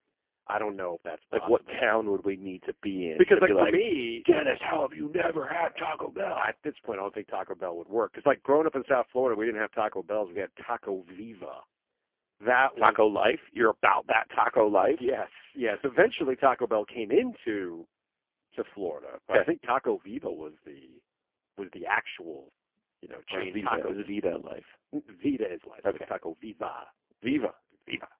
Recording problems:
phone-call audio; poor line; nothing above 3 kHz

